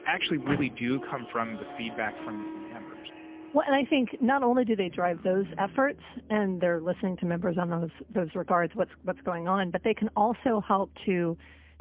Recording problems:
phone-call audio; poor line; nothing above 3.5 kHz
background music; noticeable; throughout; 15 dB below the speech
traffic noise; noticeable; throughout; 15 dB below the speech

